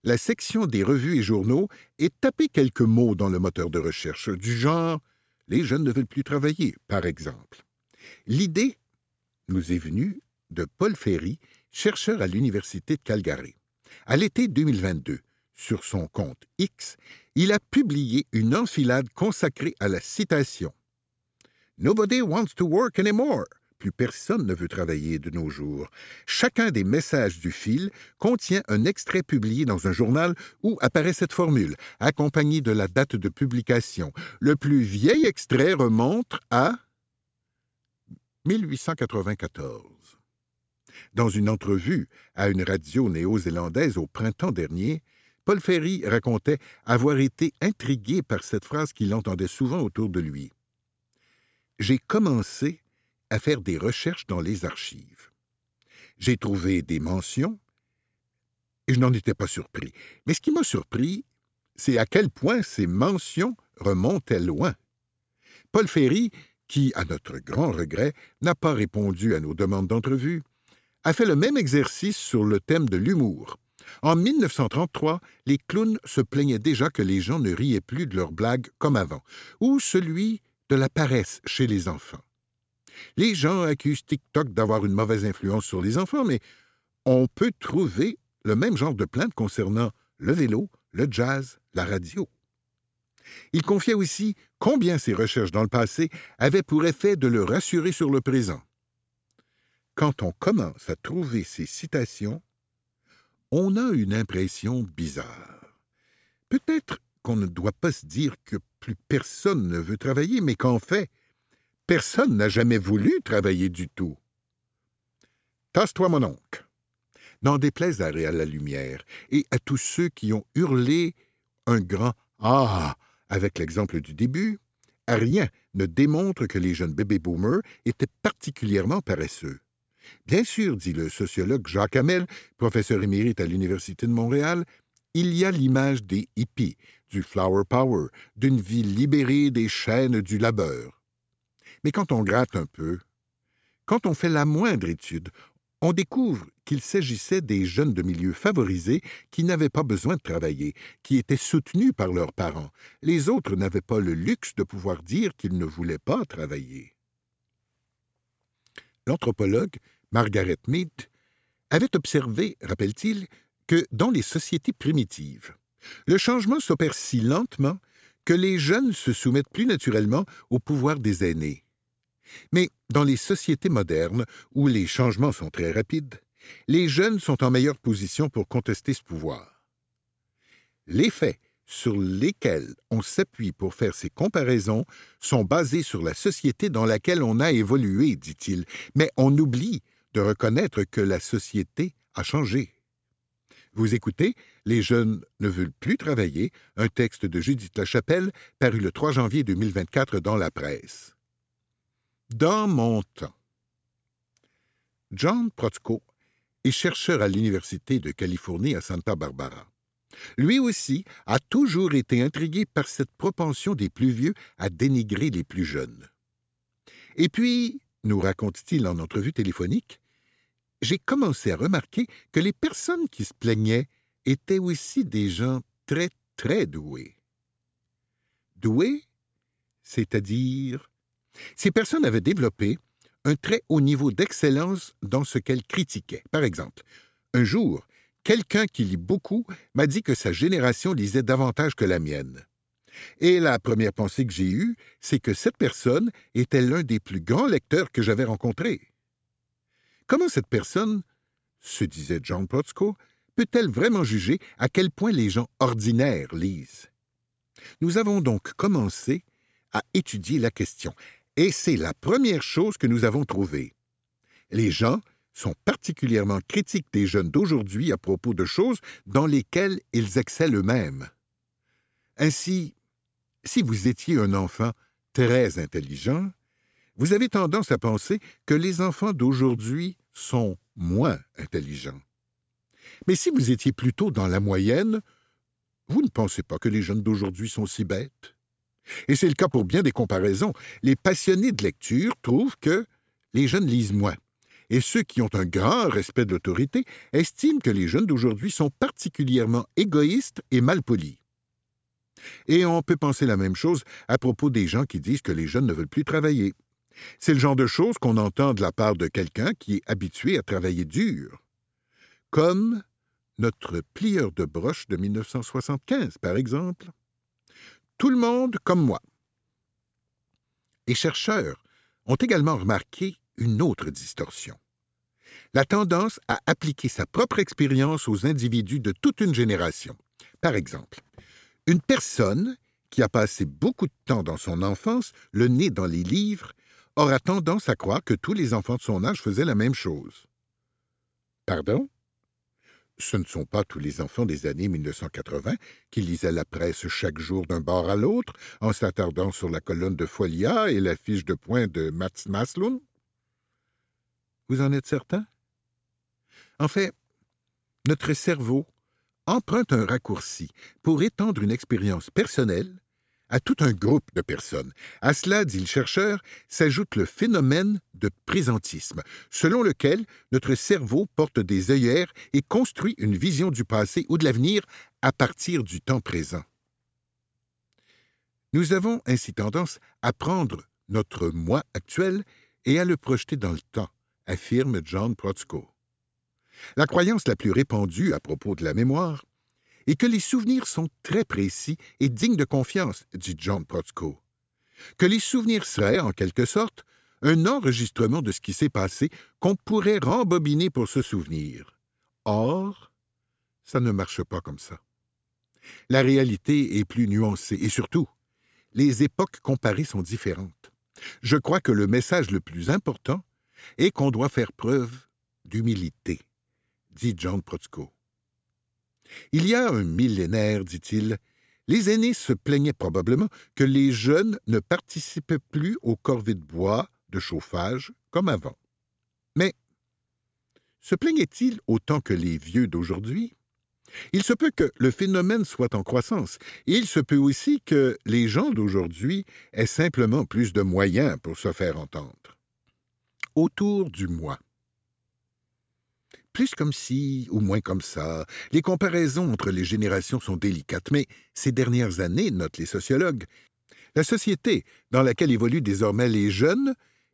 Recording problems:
high frequencies cut off; noticeable; nothing above 8 kHz

